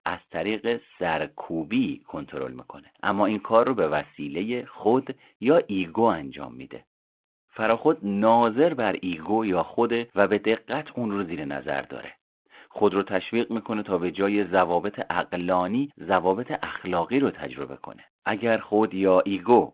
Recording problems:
phone-call audio

